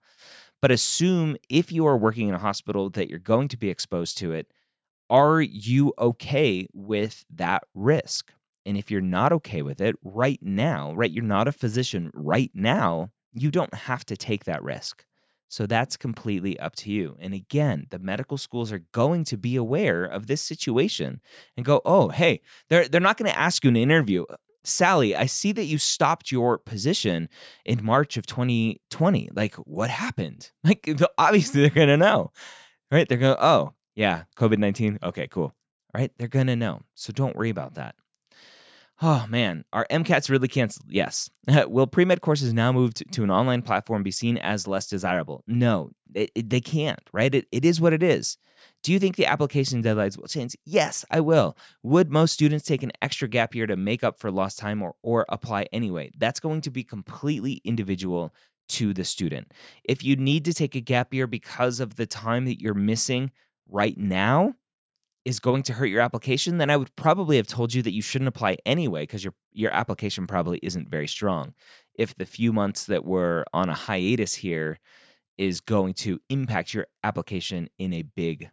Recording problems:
high frequencies cut off; noticeable; nothing above 8 kHz

